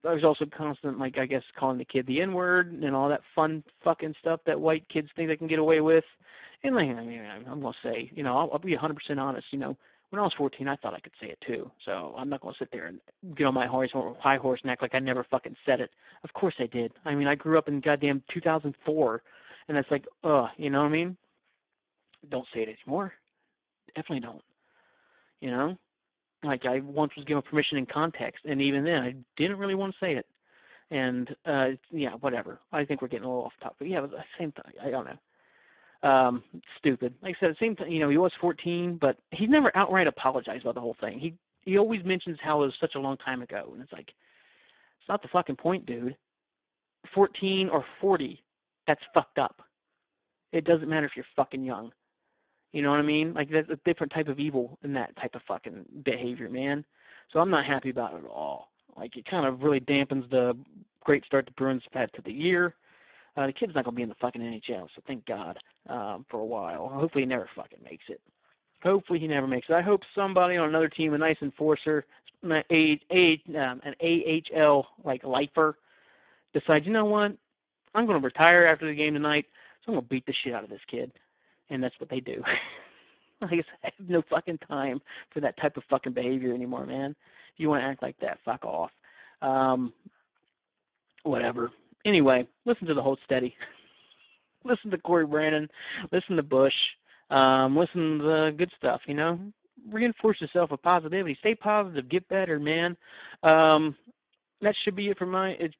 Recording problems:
phone-call audio; poor line

